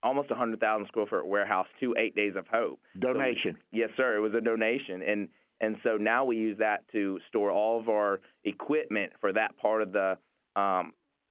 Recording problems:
phone-call audio

